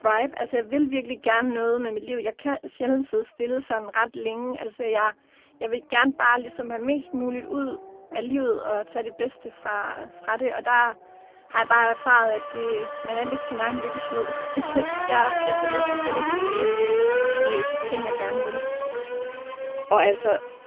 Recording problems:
phone-call audio; poor line; nothing above 3 kHz
traffic noise; loud; throughout; 2 dB below the speech

